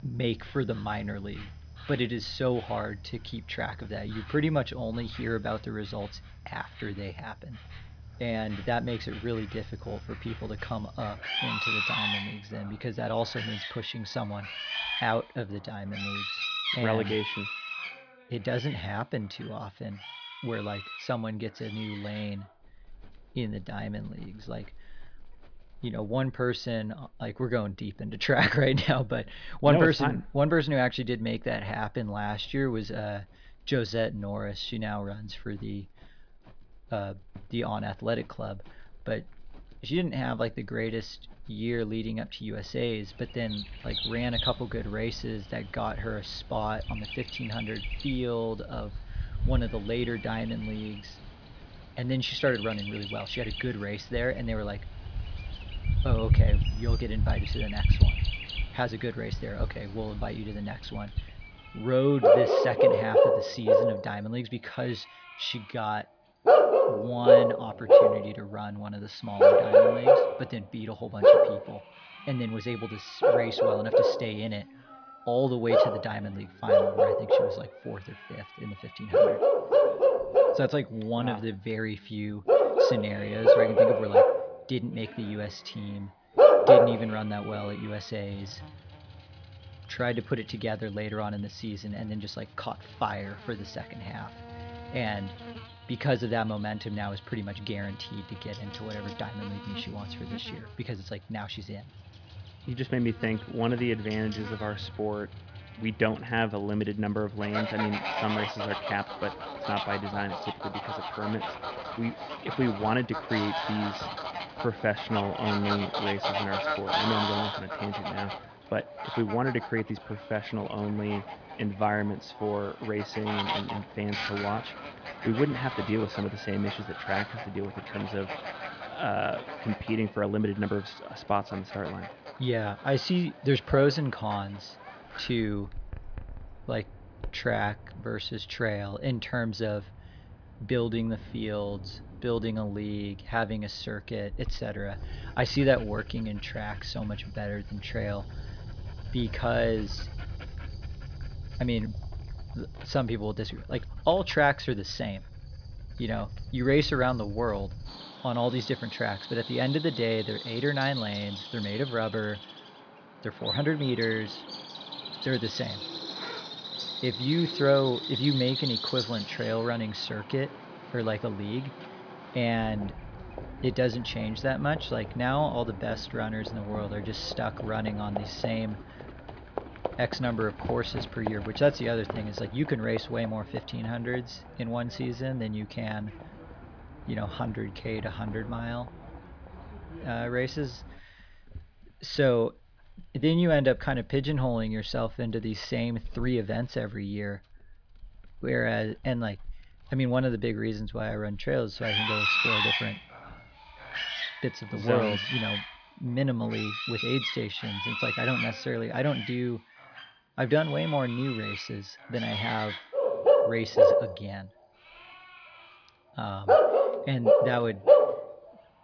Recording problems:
high frequencies cut off; noticeable; nothing above 5.5 kHz
animal sounds; very loud; throughout; 4 dB above the speech

